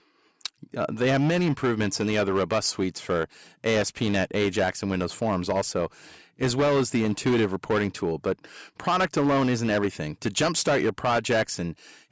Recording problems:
high frequencies cut off; noticeable; nothing above 8 kHz
distortion; slight; 9% of the sound clipped

